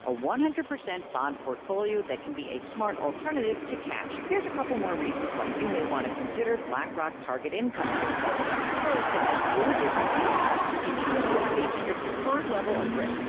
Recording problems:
phone-call audio; poor line
traffic noise; very loud; throughout; 2 dB above the speech

